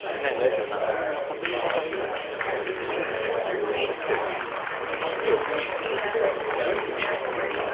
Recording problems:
phone-call audio; nothing above 3 kHz
chatter from many people; very loud; throughout; 5 dB above the speech
traffic noise; very faint; throughout; 20 dB below the speech

